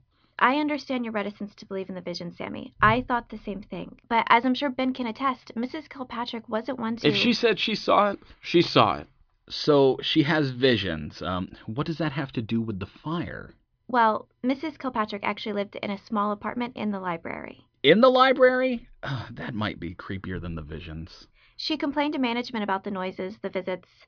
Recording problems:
high frequencies cut off; noticeable; nothing above 5.5 kHz

